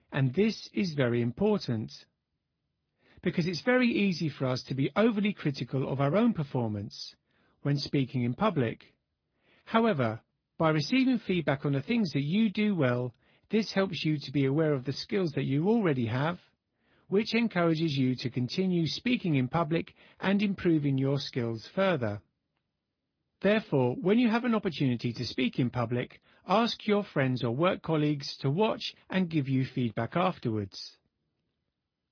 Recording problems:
high frequencies cut off; noticeable; nothing above 5 kHz
garbled, watery; slightly

